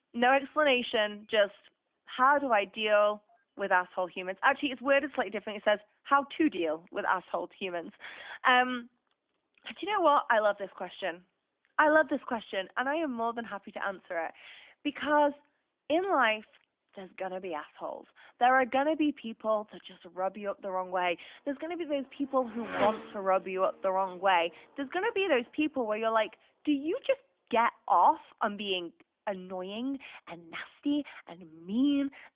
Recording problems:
phone-call audio; nothing above 3 kHz
traffic noise; very faint; throughout; 10 dB below the speech

